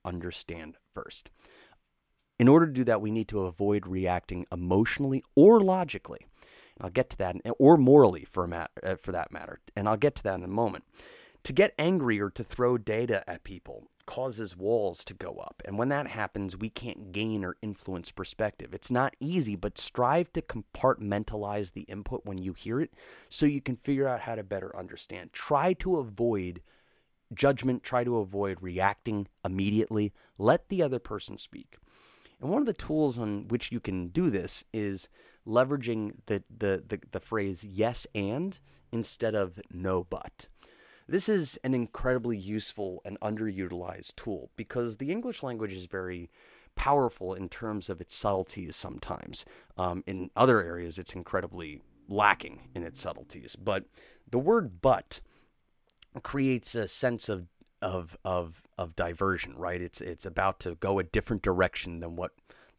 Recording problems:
high frequencies cut off; severe; nothing above 4 kHz

